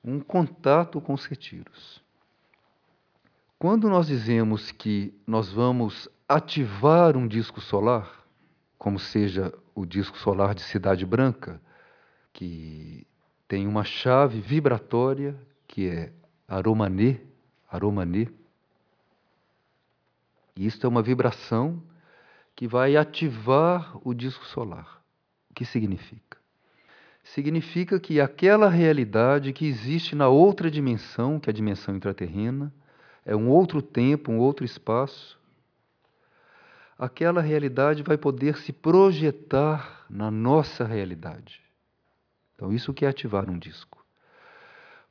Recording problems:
high frequencies cut off; noticeable; nothing above 5.5 kHz

